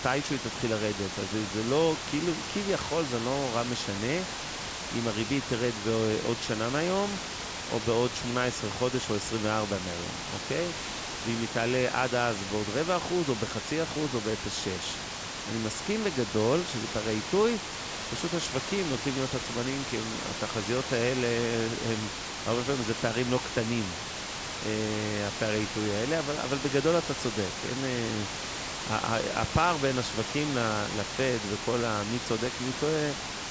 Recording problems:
high frequencies cut off; noticeable; nothing above 8 kHz
hiss; loud; throughout; 4 dB below the speech

